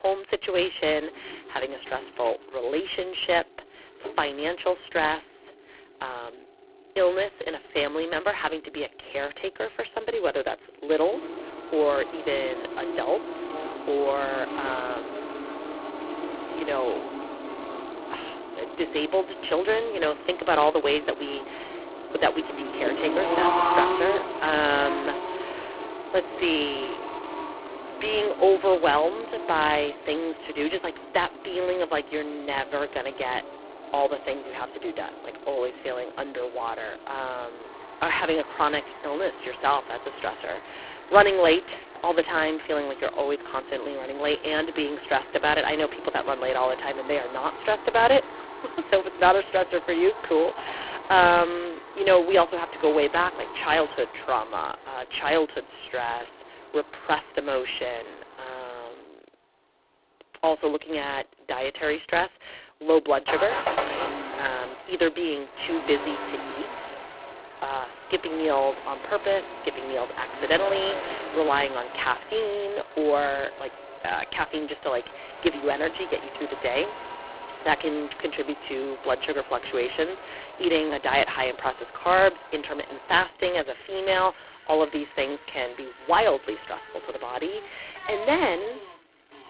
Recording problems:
phone-call audio; poor line; nothing above 4 kHz
traffic noise; loud; throughout; 10 dB below the speech

